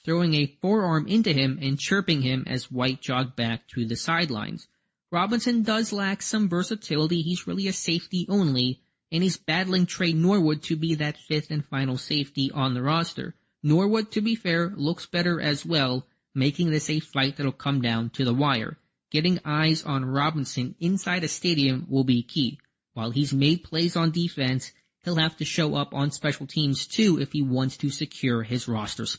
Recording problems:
garbled, watery; slightly; nothing above 7.5 kHz
high frequencies cut off; slight

